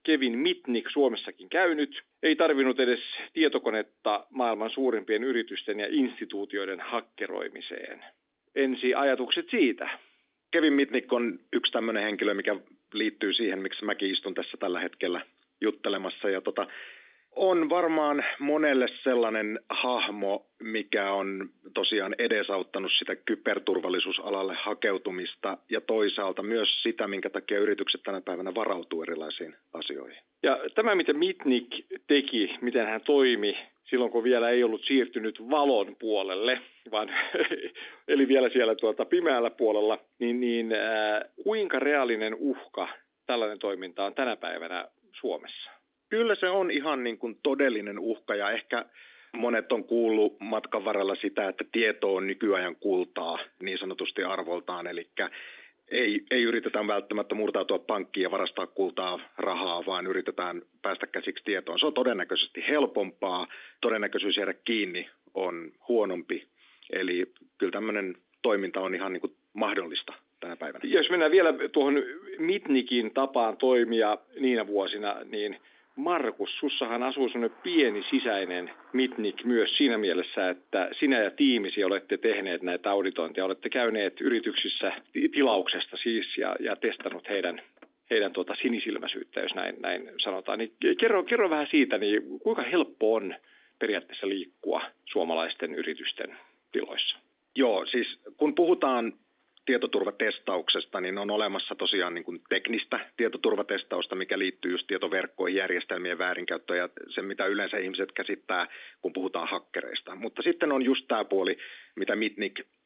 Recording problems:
phone-call audio
traffic noise; faint; from 54 s on; 25 dB below the speech

